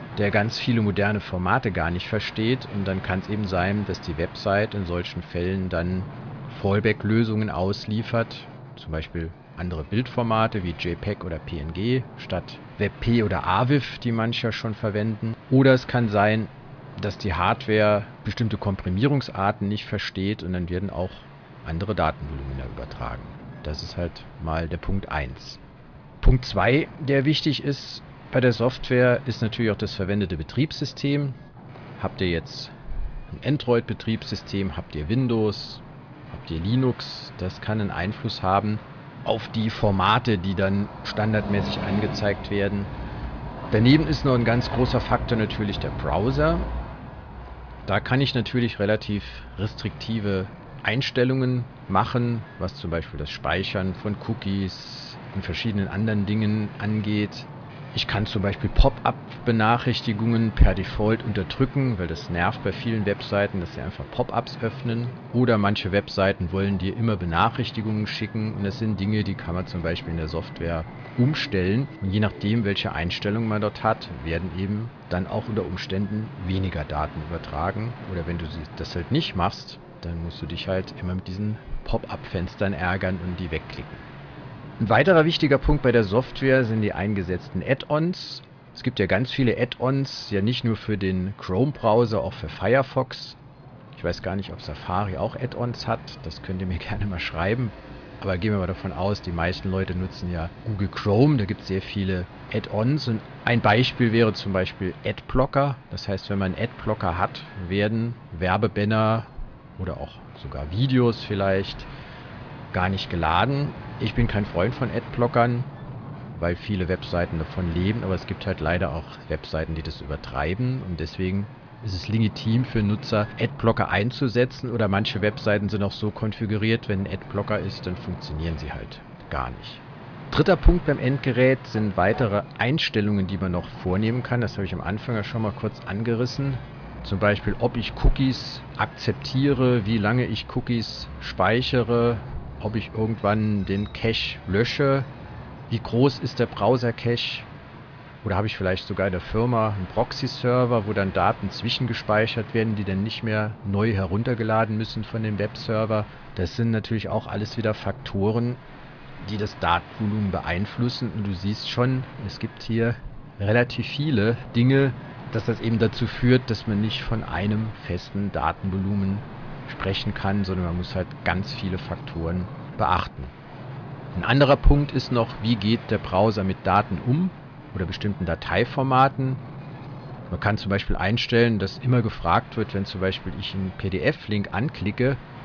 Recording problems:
high frequencies cut off; noticeable; nothing above 5.5 kHz
train or aircraft noise; noticeable; throughout; 20 dB below the speech
wind noise on the microphone; occasional gusts; 20 dB below the speech

